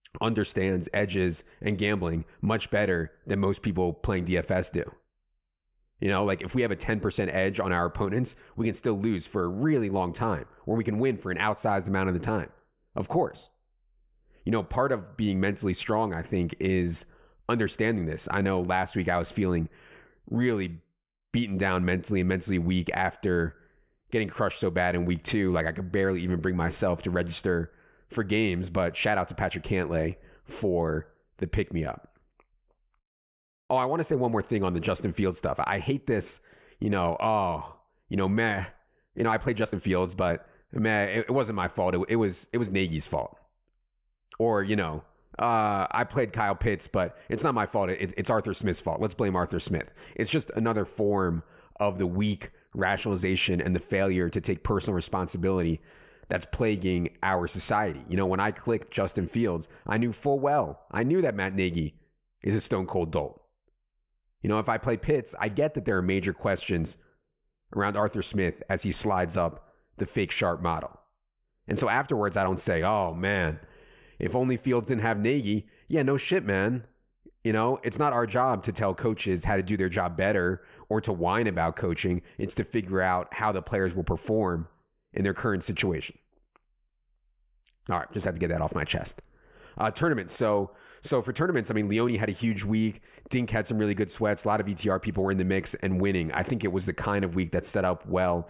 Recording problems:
high frequencies cut off; severe; nothing above 4 kHz
muffled; very slightly; fading above 3 kHz

